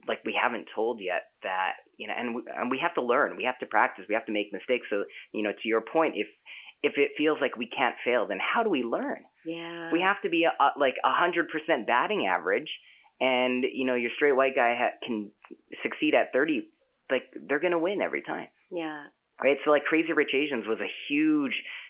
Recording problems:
phone-call audio; nothing above 3 kHz

